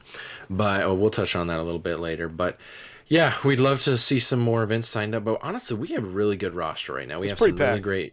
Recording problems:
high frequencies cut off; severe; nothing above 4 kHz

